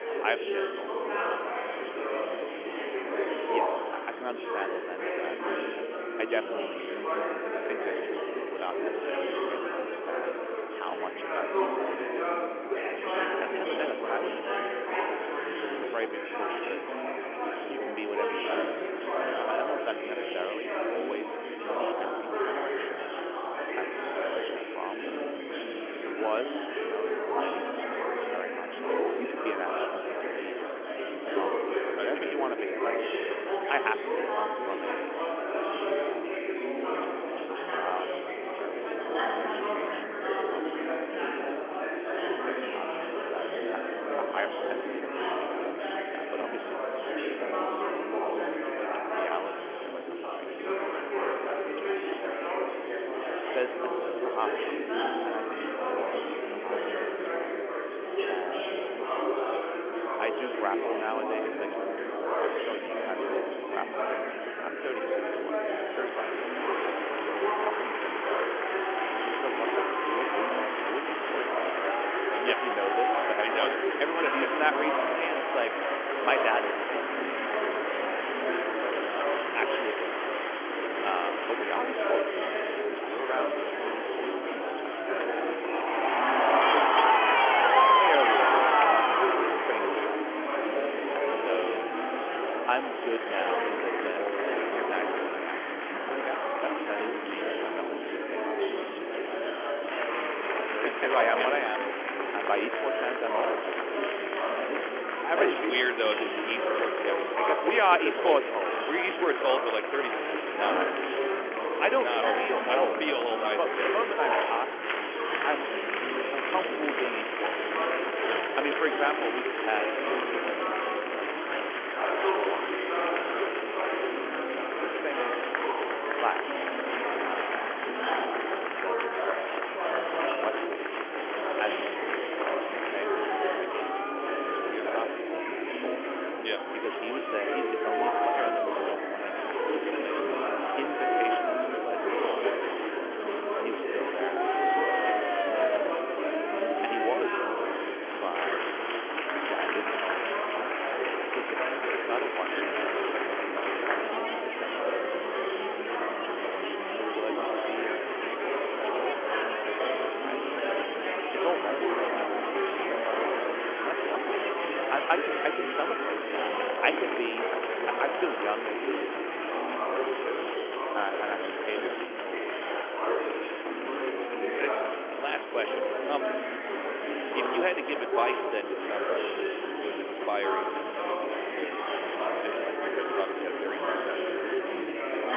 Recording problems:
phone-call audio; nothing above 3.5 kHz
murmuring crowd; very loud; throughout; 5 dB above the speech

